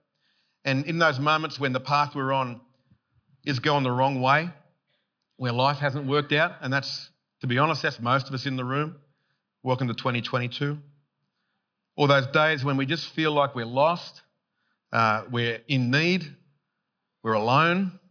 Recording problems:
high frequencies cut off; noticeable; nothing above 5.5 kHz

